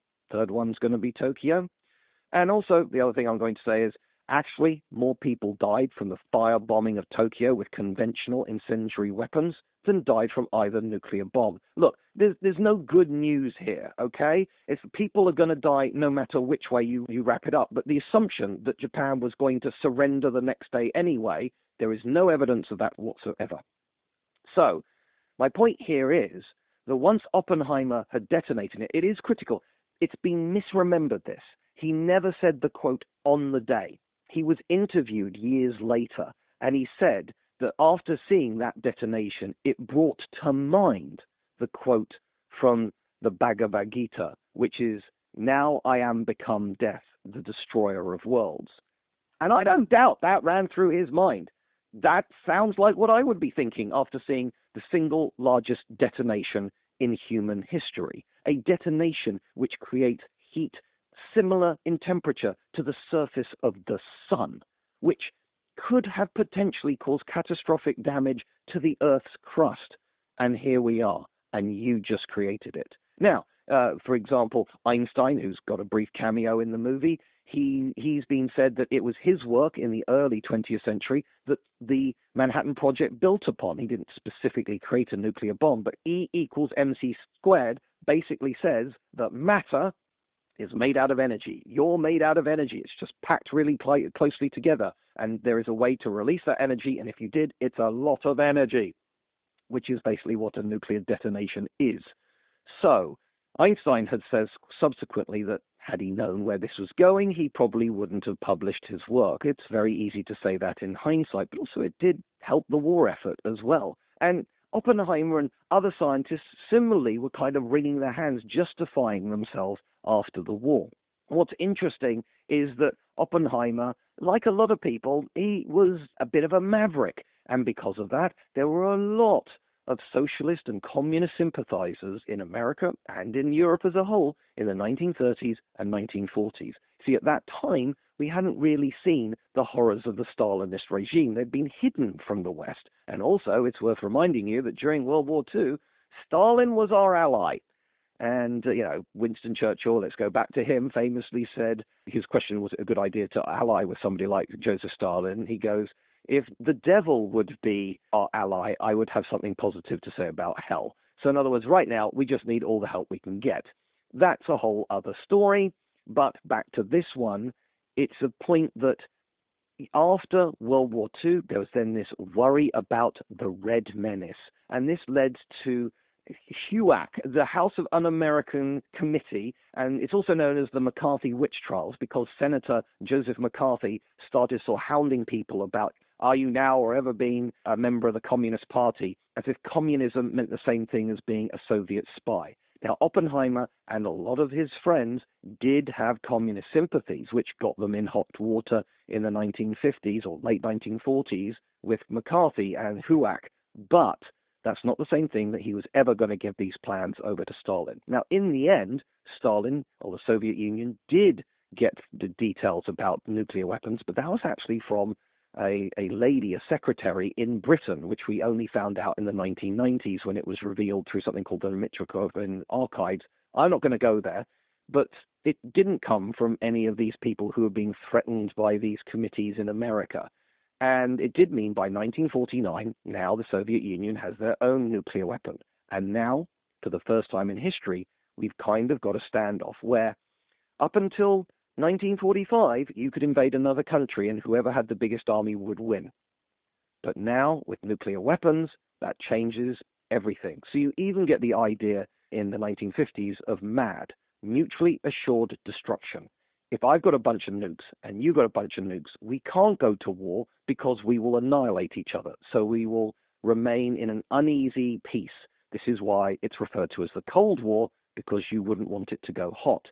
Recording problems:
phone-call audio; nothing above 3.5 kHz

